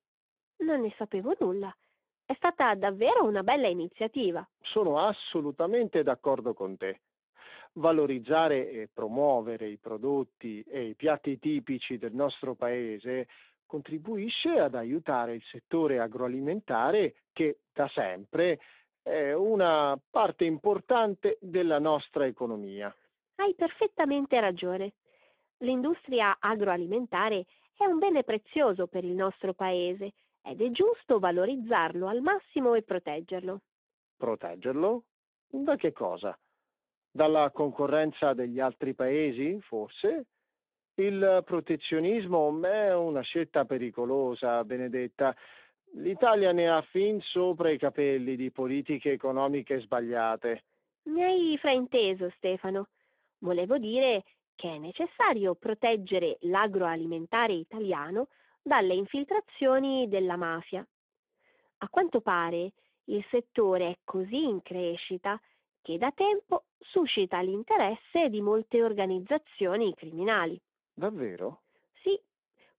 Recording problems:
phone-call audio

